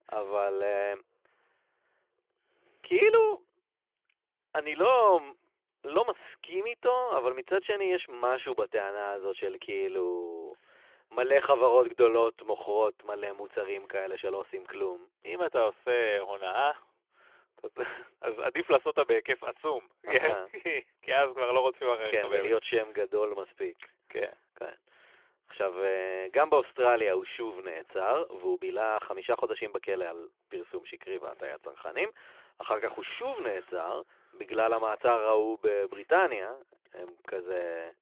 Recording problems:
phone-call audio

